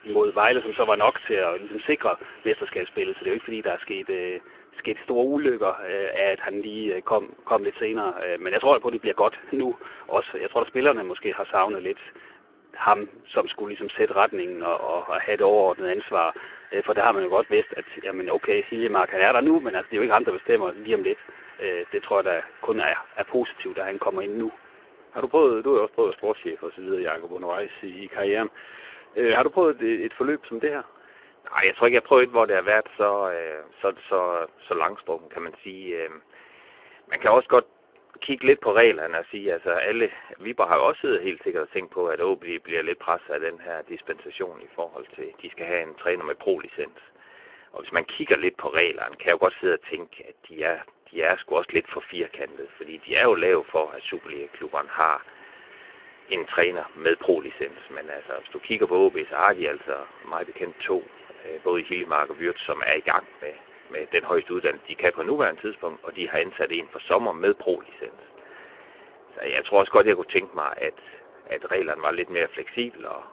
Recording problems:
phone-call audio
wind in the background; faint; throughout; 25 dB below the speech

